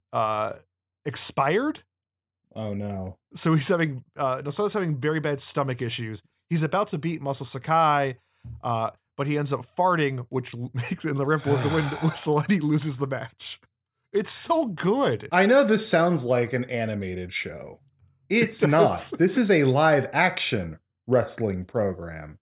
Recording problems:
high frequencies cut off; severe; nothing above 4 kHz

